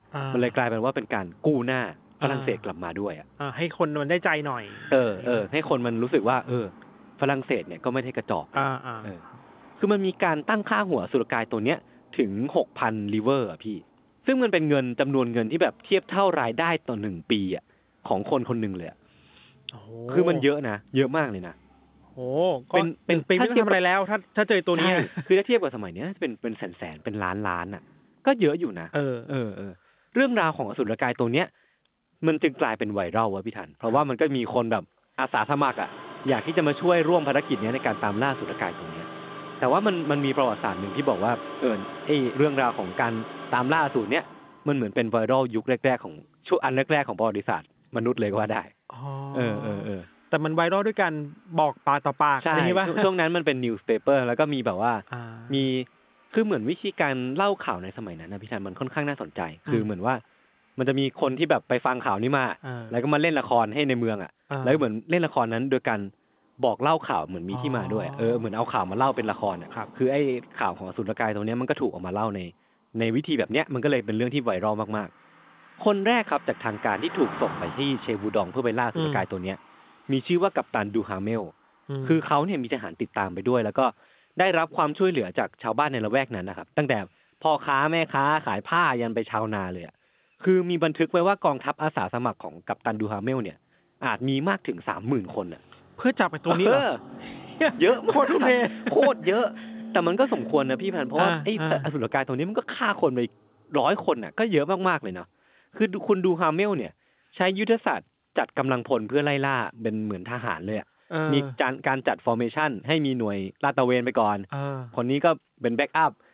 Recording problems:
phone-call audio; nothing above 3.5 kHz
traffic noise; noticeable; throughout; 15 dB below the speech

